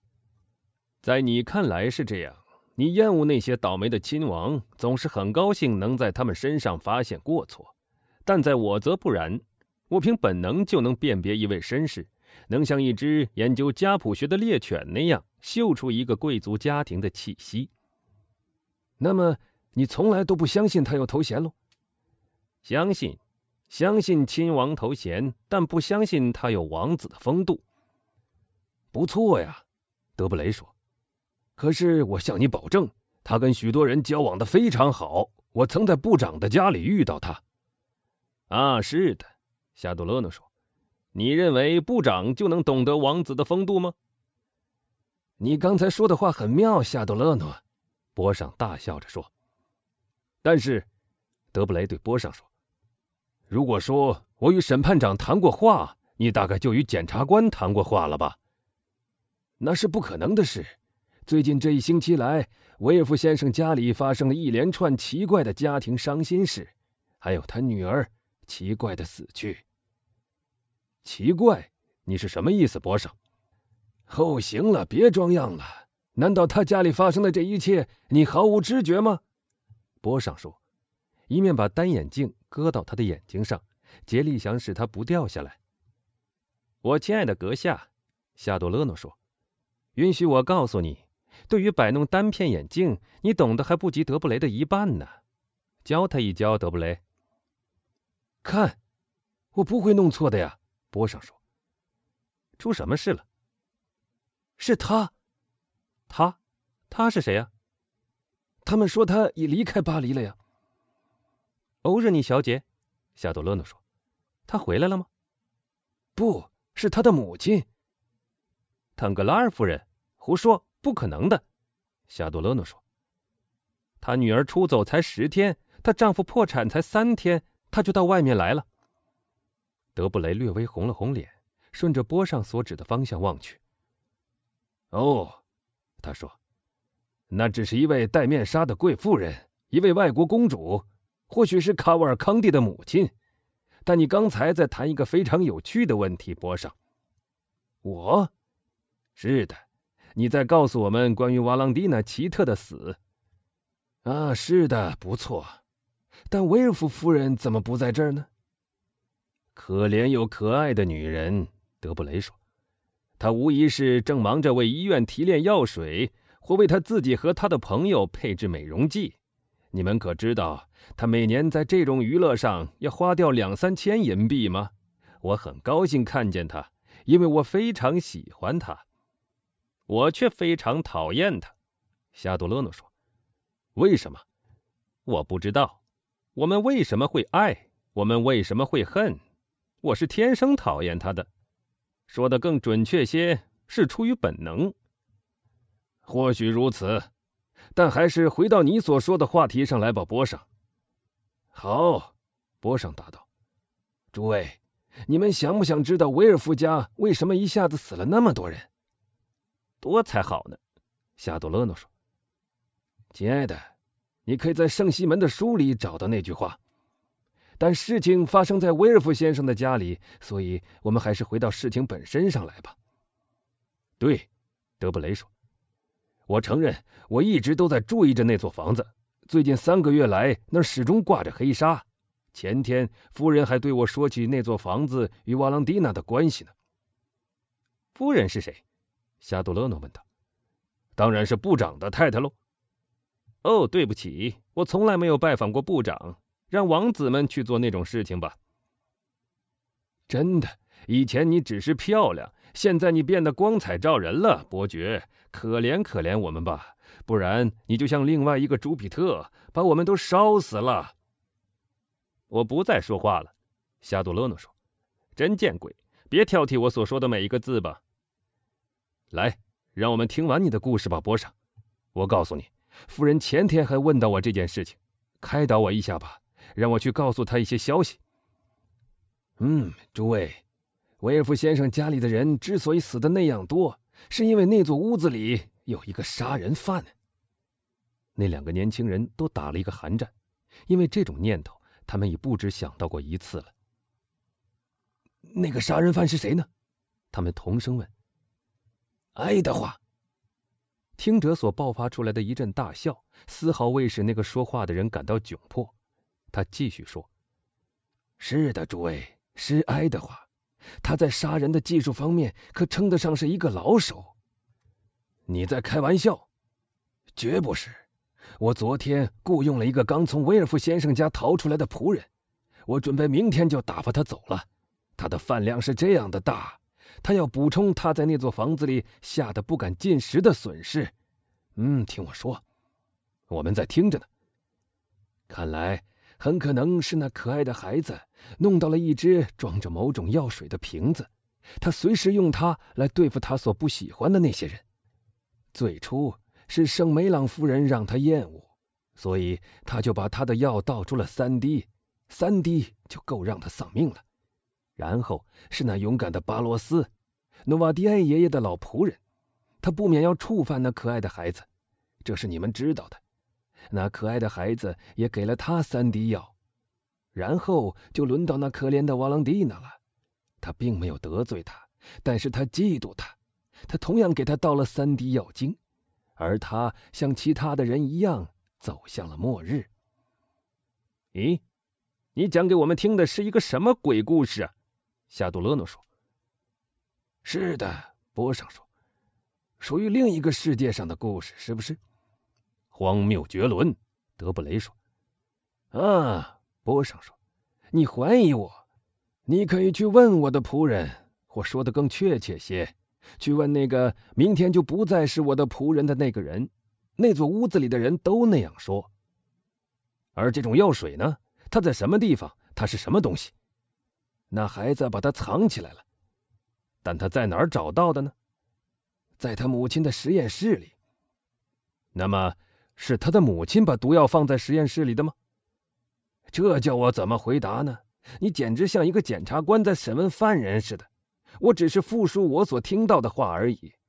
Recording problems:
high frequencies cut off; noticeable; nothing above 8 kHz

